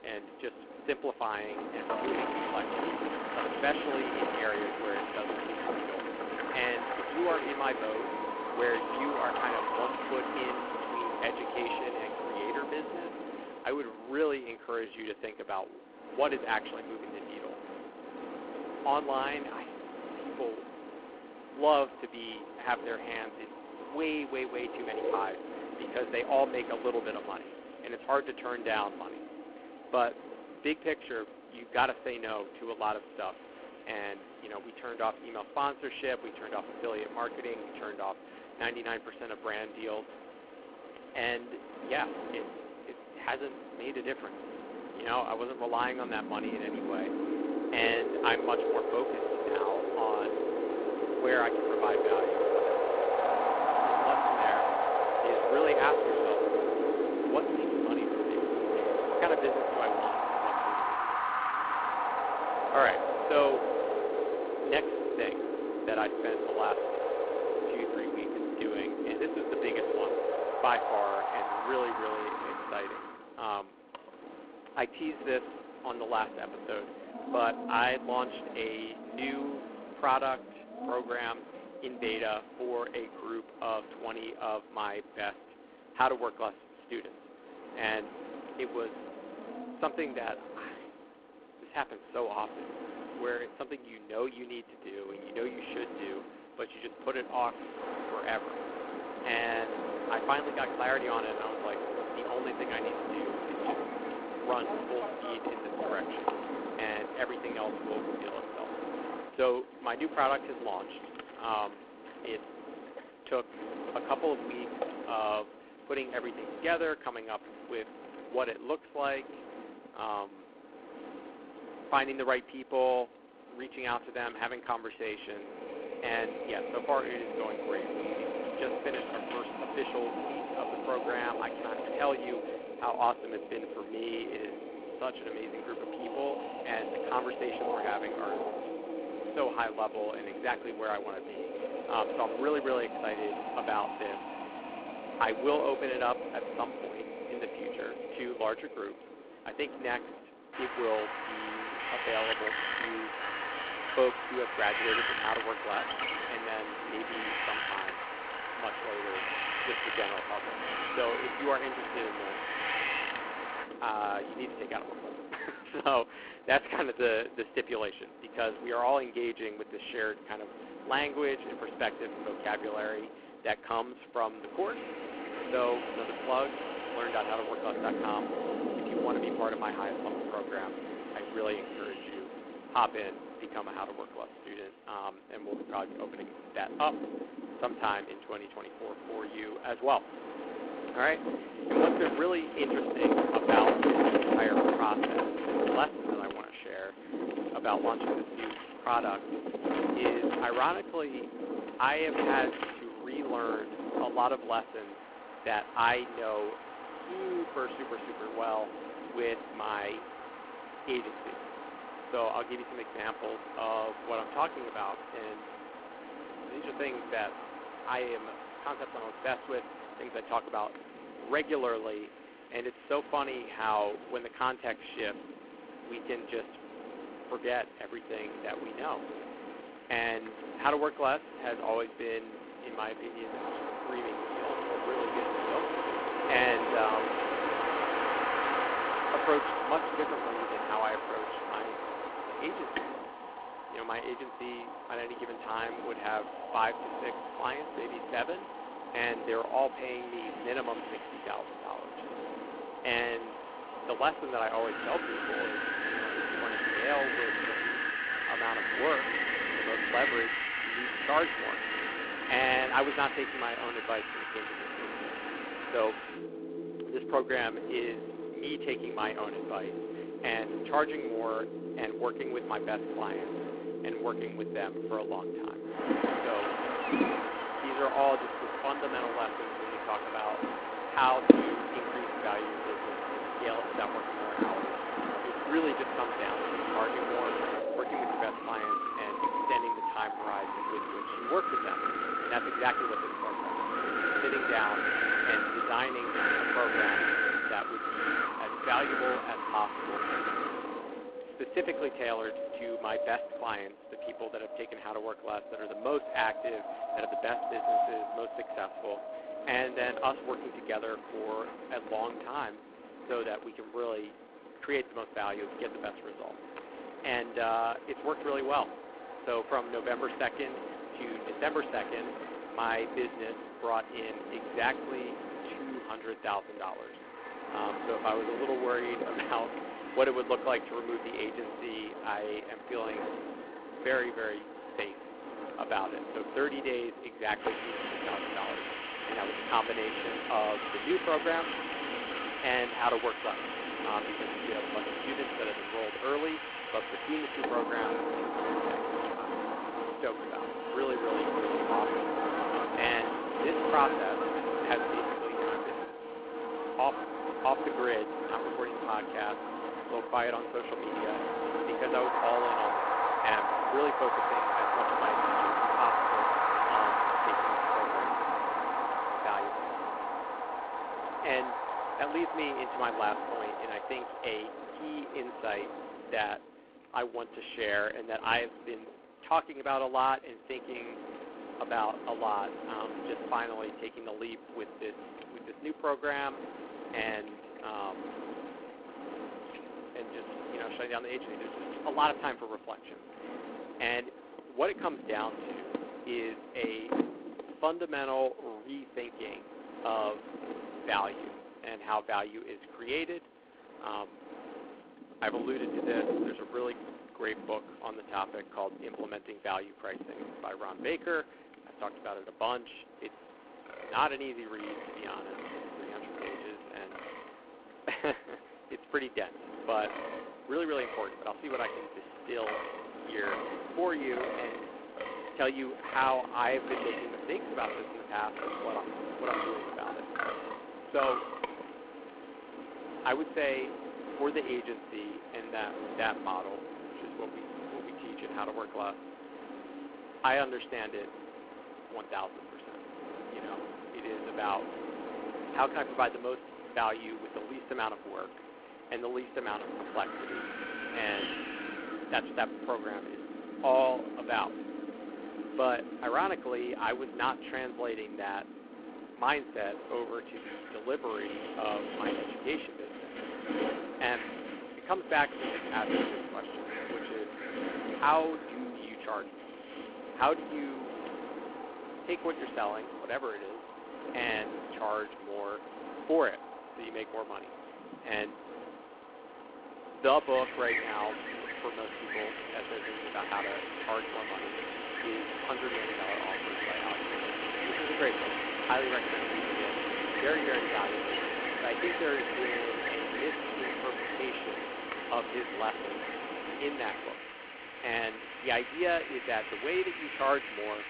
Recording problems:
phone-call audio; poor line; nothing above 3.5 kHz
wind in the background; loud; throughout; as loud as the speech

